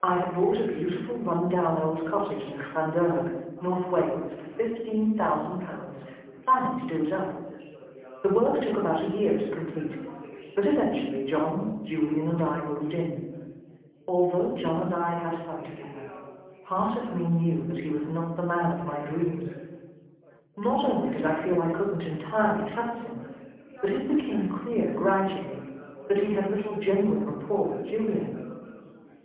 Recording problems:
phone-call audio; poor line
room echo; noticeable; dies away in 1 s
off-mic speech; somewhat distant
background chatter; noticeable; throughout; 4 voices, 20 dB below the speech

